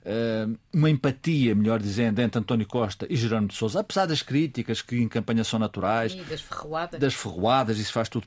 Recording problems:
high frequencies cut off; noticeable; nothing above 8 kHz

